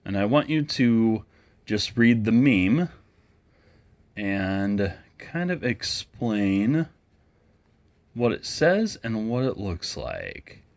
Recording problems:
high frequencies cut off; noticeable; nothing above 8 kHz

